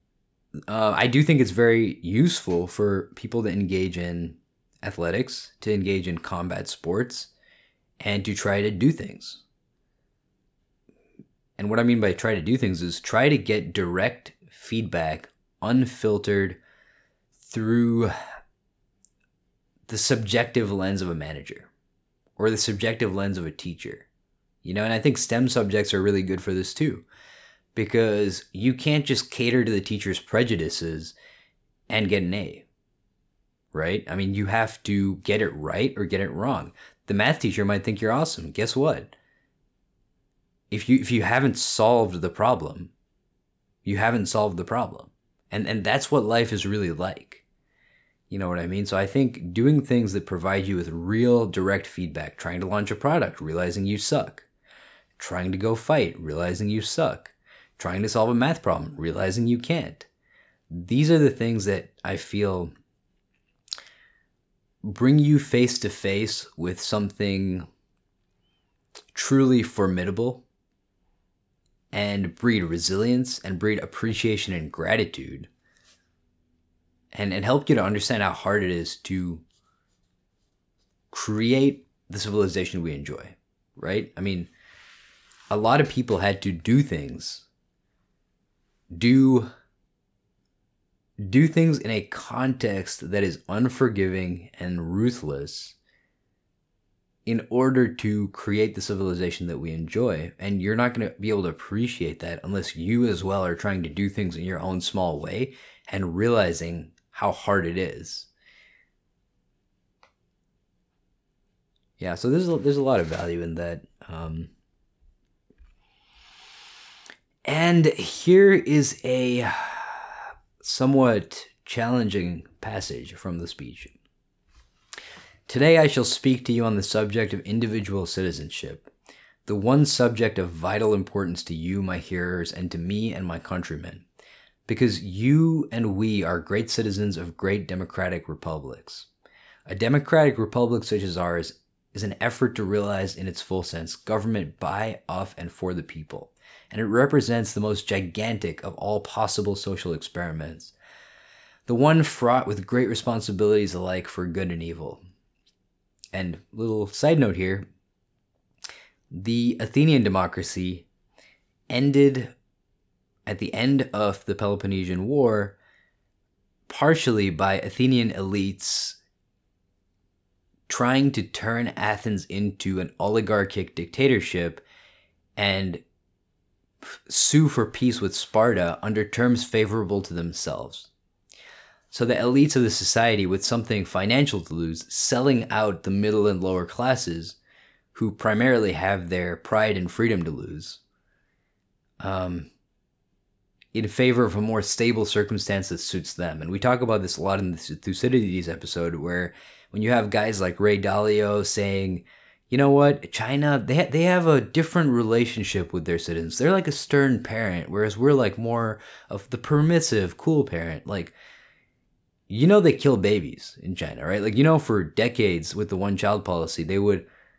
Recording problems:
high frequencies cut off; noticeable; nothing above 8 kHz

